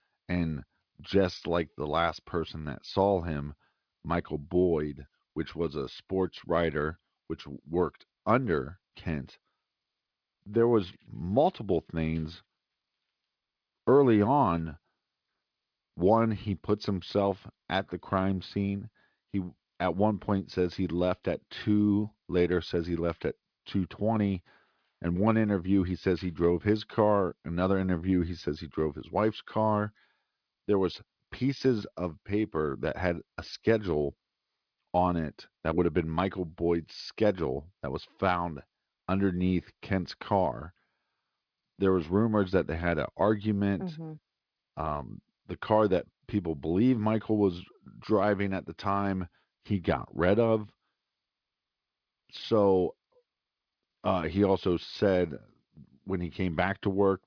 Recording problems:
high frequencies cut off; noticeable; nothing above 5 kHz
garbled, watery; slightly

